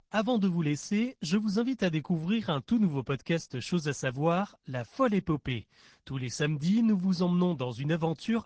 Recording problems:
high frequencies cut off; noticeable; nothing above 8 kHz
garbled, watery; slightly

